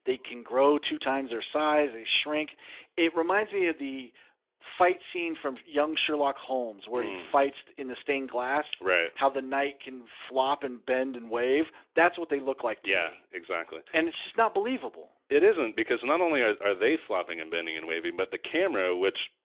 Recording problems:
phone-call audio; nothing above 3.5 kHz

